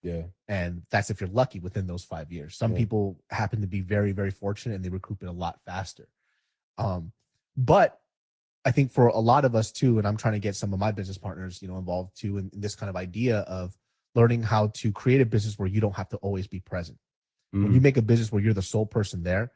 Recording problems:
high frequencies cut off; noticeable; nothing above 8 kHz
garbled, watery; slightly

